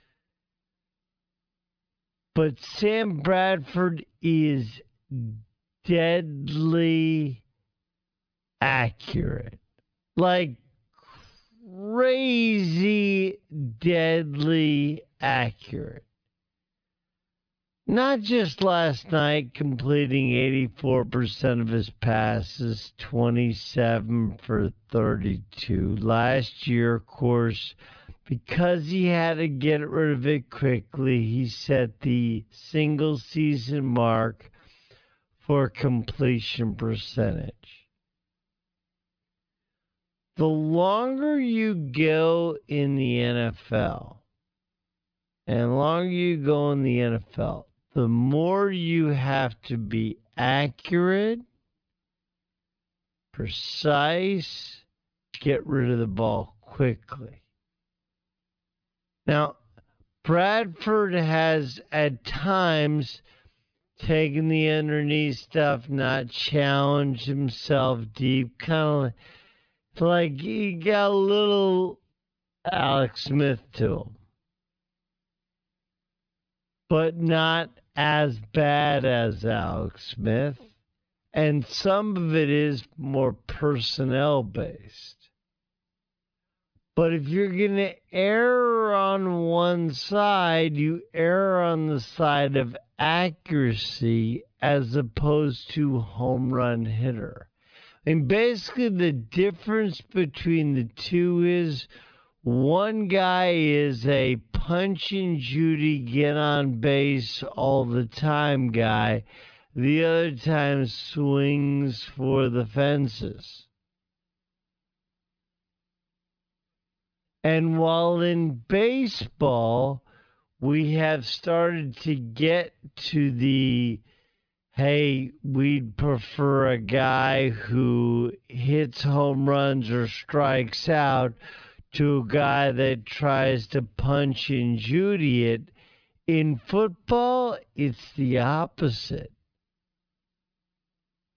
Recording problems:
wrong speed, natural pitch; too slow; 0.5 times normal speed
high frequencies cut off; noticeable; nothing above 5.5 kHz

